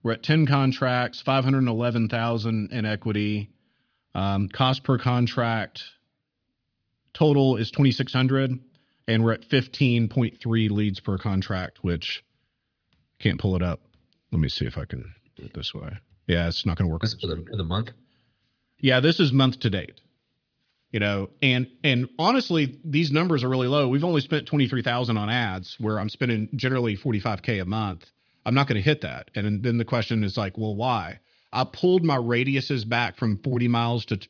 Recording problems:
high frequencies cut off; noticeable; nothing above 5.5 kHz

